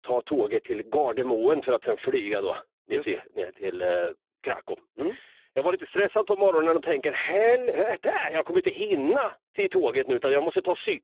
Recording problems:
phone-call audio; poor line

